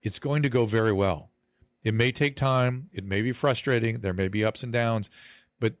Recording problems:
high frequencies cut off; severe; nothing above 4 kHz

